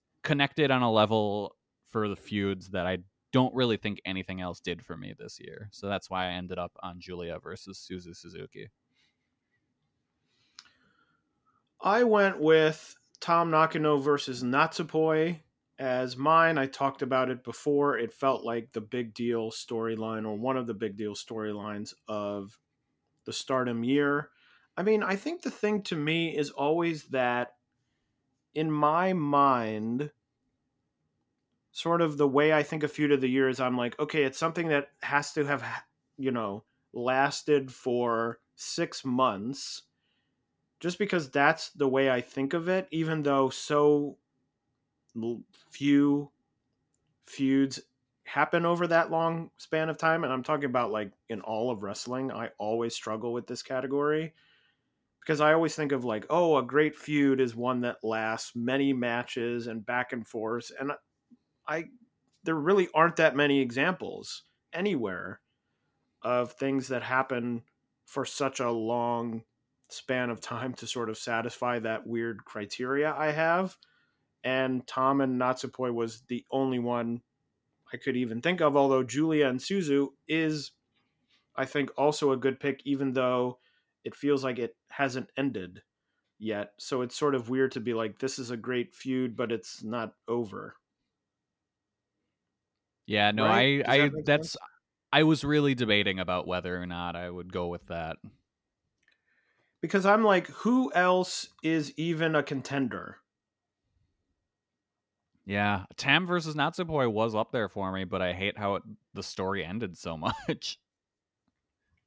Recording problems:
high frequencies cut off; noticeable; nothing above 8 kHz

